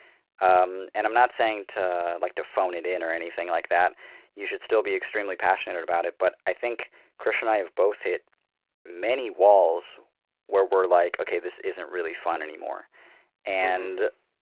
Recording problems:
phone-call audio

